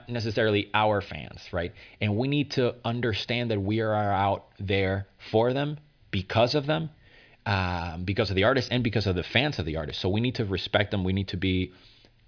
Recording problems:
high frequencies cut off; noticeable; nothing above 5.5 kHz

